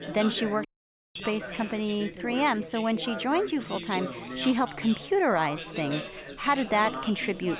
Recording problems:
high frequencies cut off; severe; nothing above 4 kHz
background chatter; loud; throughout; 4 voices, 9 dB below the speech
audio cutting out; at 0.5 s

